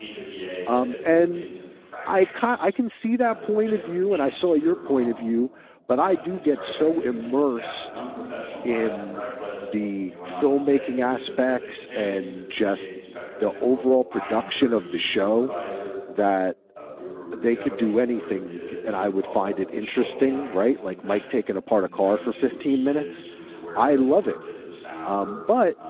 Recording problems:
phone-call audio; nothing above 3.5 kHz
voice in the background; noticeable; throughout; 10 dB below the speech

